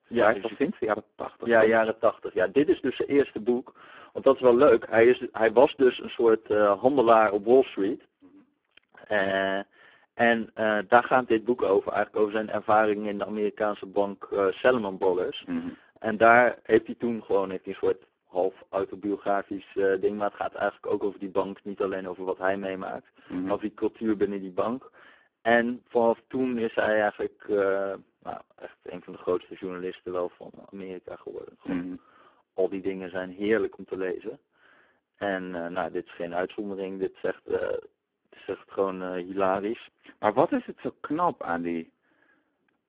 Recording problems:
phone-call audio; poor line

